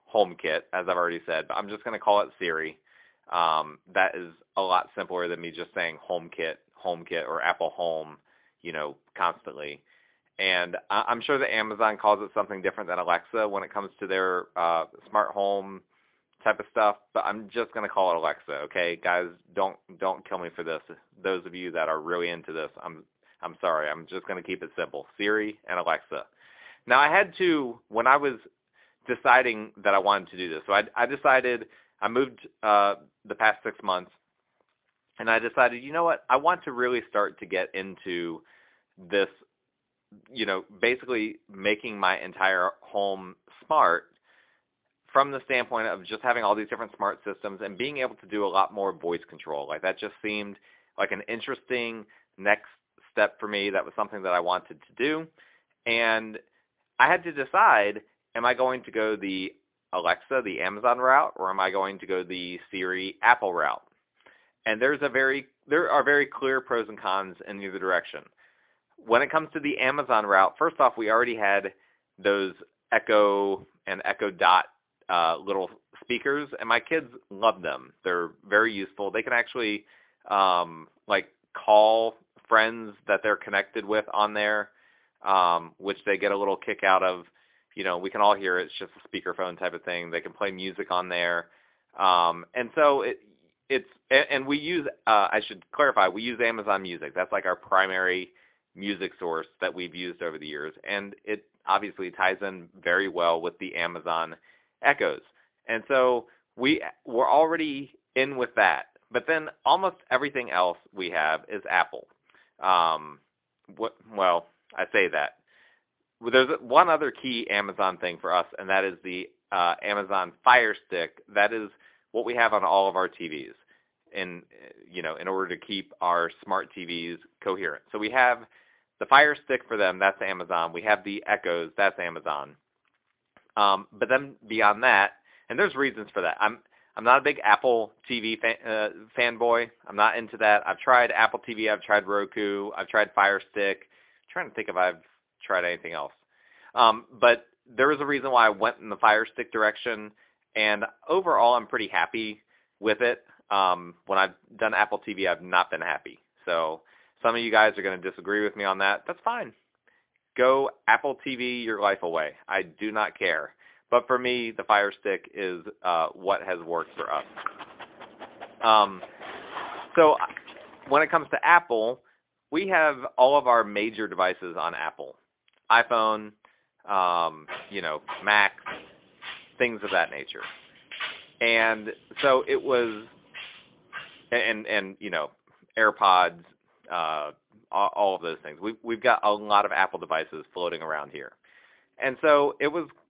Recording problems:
phone-call audio; poor line; nothing above 3.5 kHz
dog barking; faint; from 2:47 to 2:51; peak 10 dB below the speech
footsteps; noticeable; from 2:57 to 3:04; peak 9 dB below the speech

